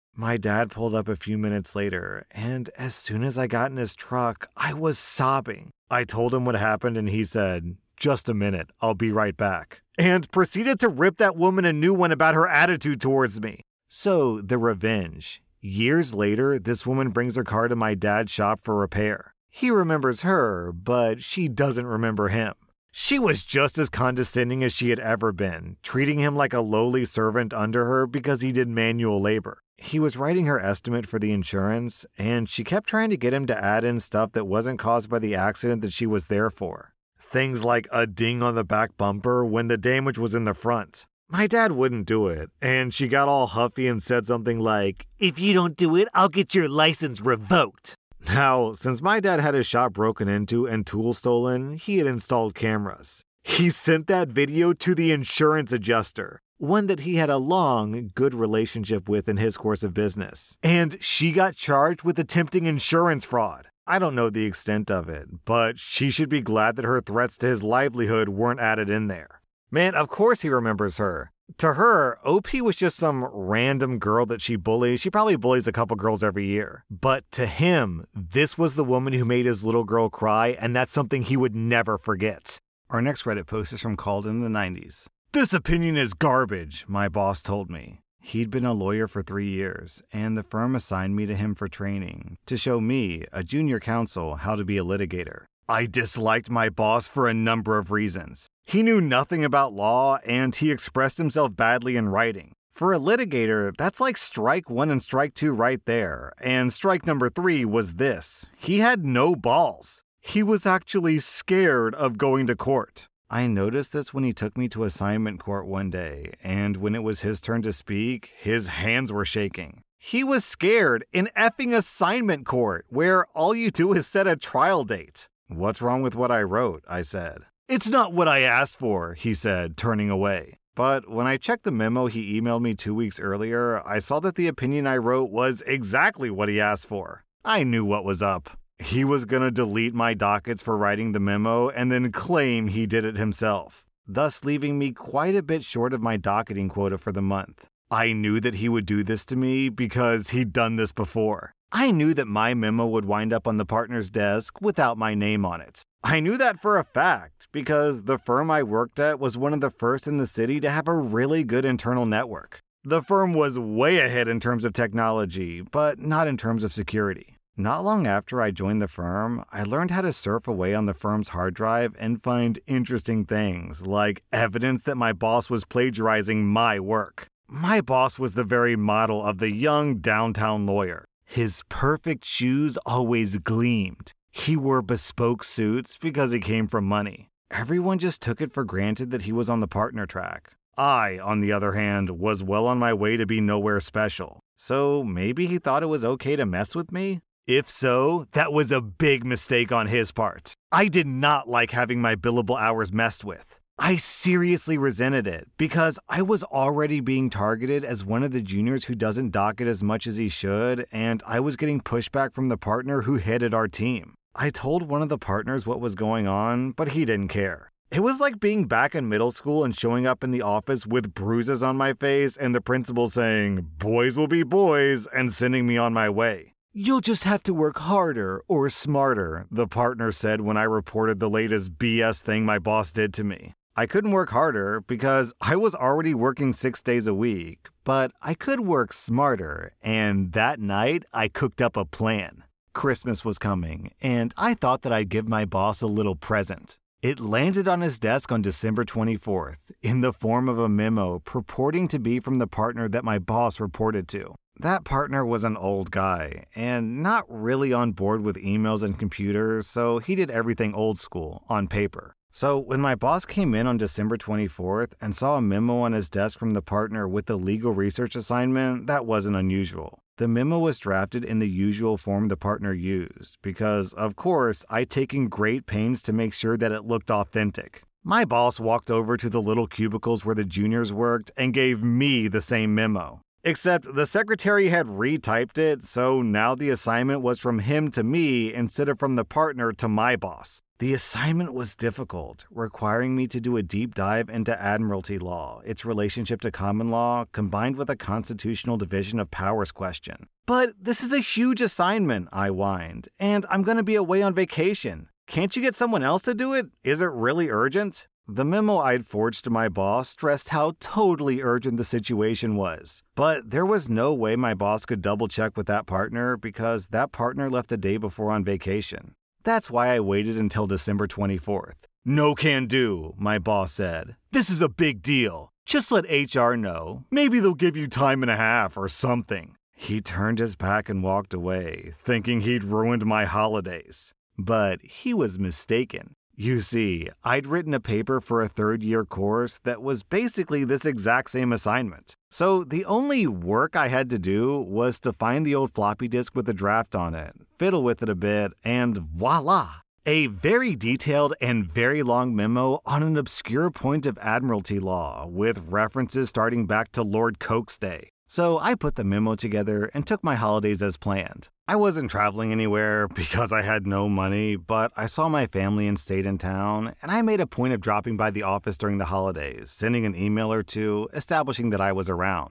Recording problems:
high frequencies cut off; severe; nothing above 4 kHz

